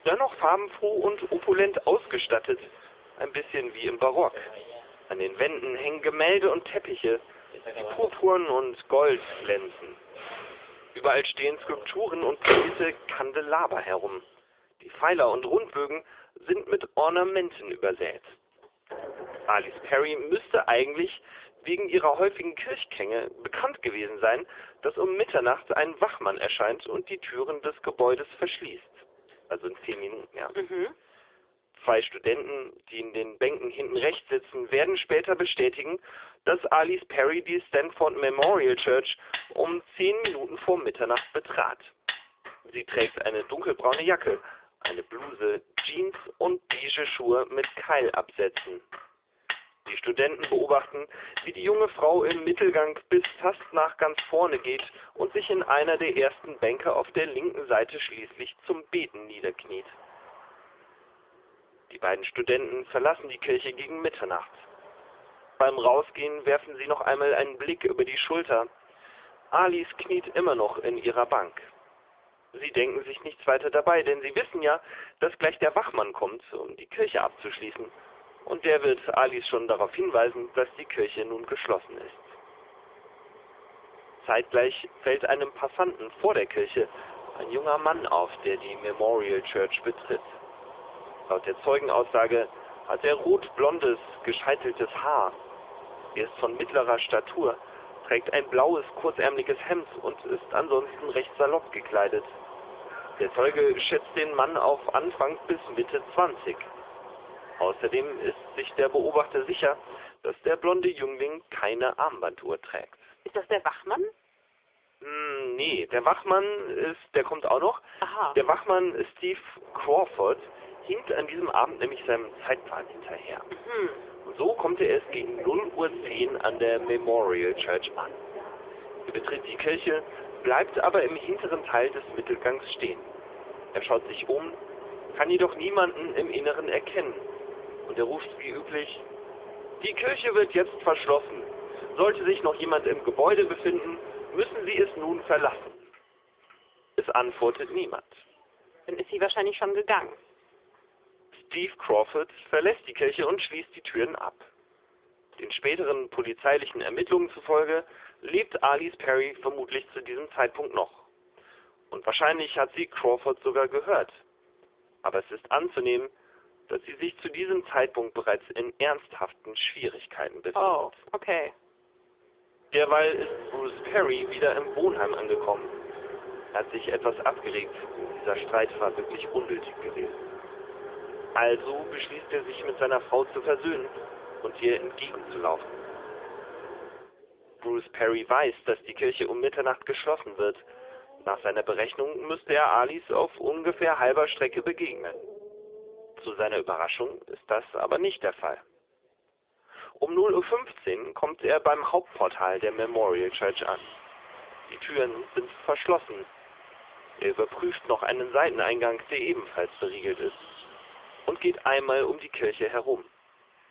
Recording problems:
phone-call audio; poor line; nothing above 3.5 kHz
traffic noise; noticeable; throughout; 15 dB below the speech

